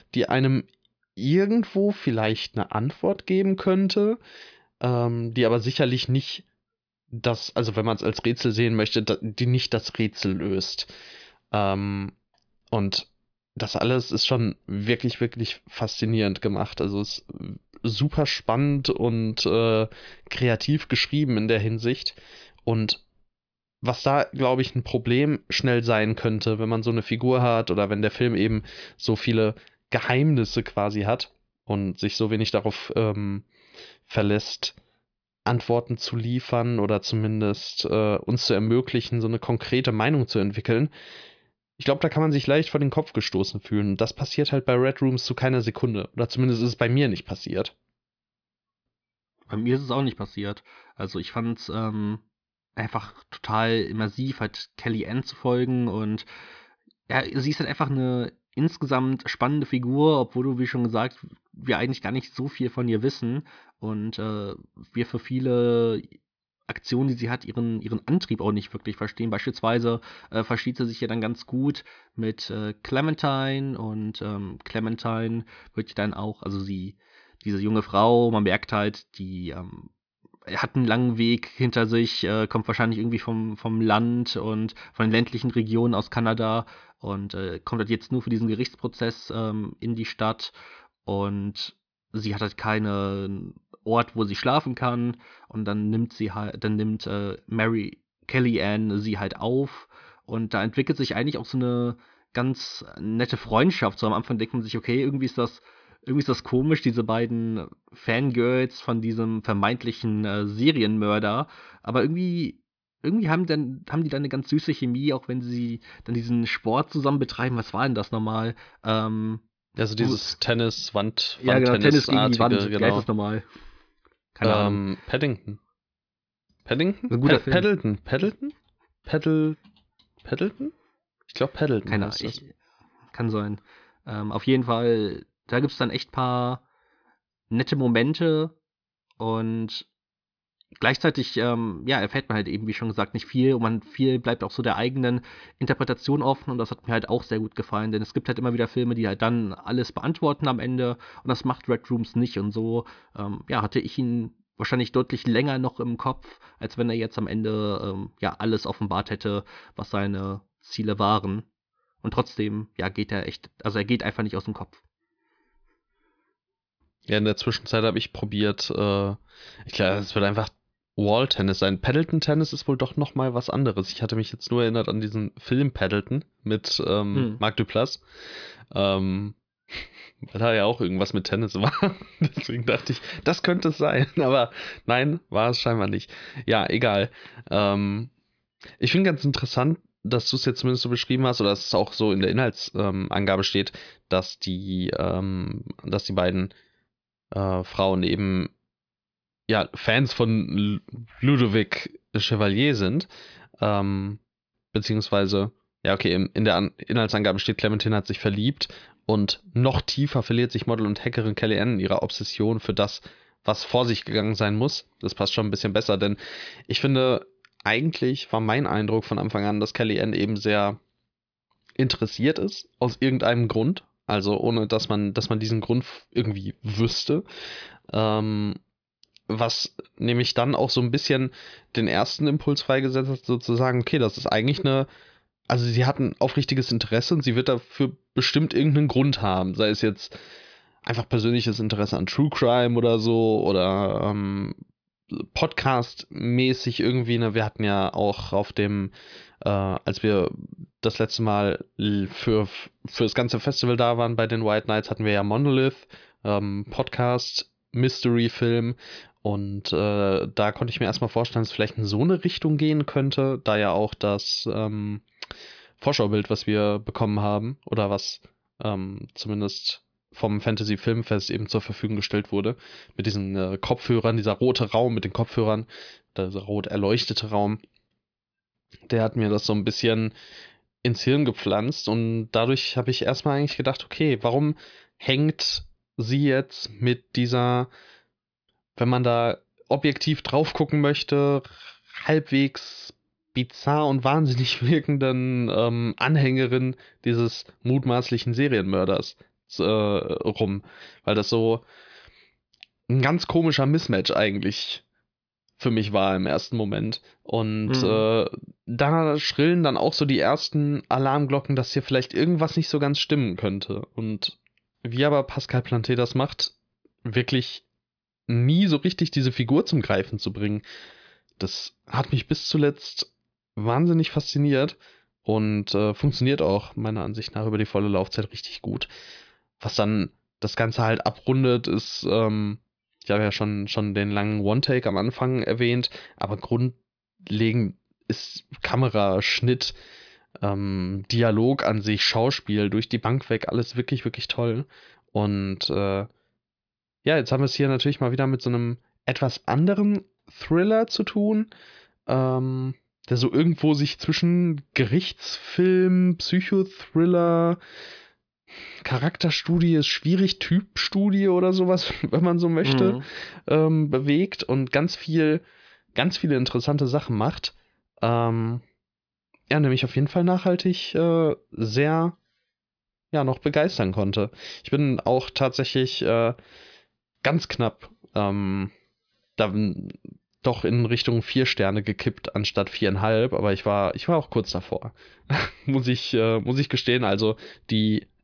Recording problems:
high frequencies cut off; noticeable; nothing above 5.5 kHz

